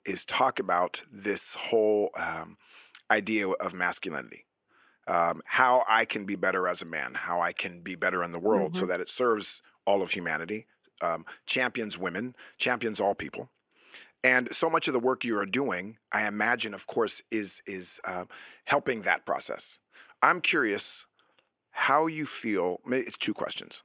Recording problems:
high frequencies cut off; severe; nothing above 4 kHz
thin; somewhat; fading below 300 Hz

